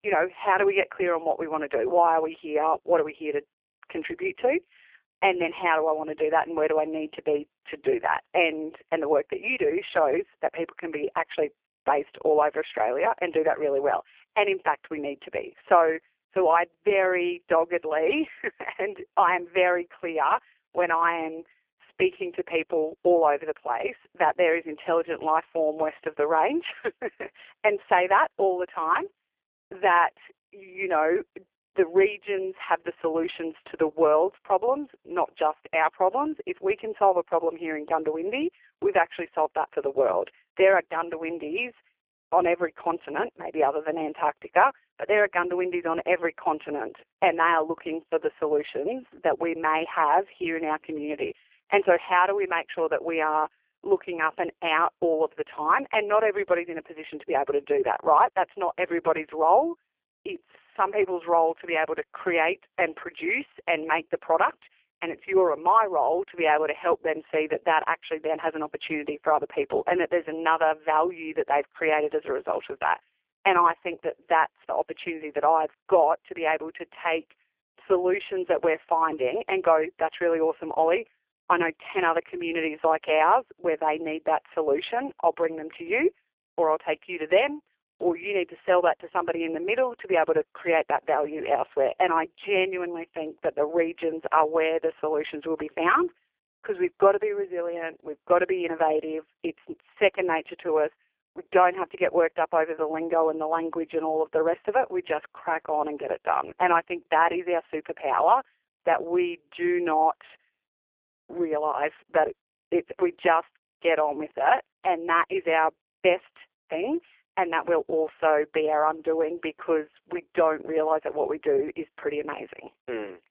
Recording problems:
phone-call audio; poor line

